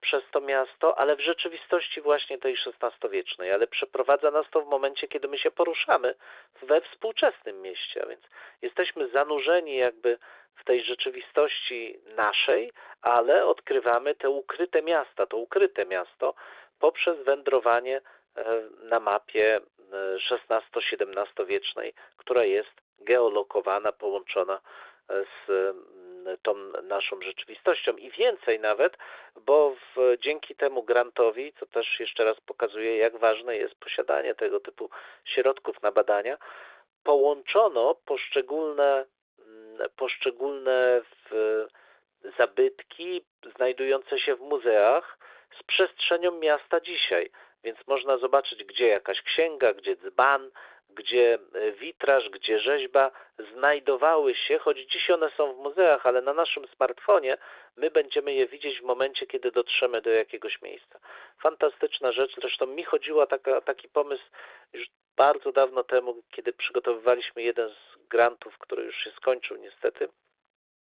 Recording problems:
phone-call audio; nothing above 3.5 kHz

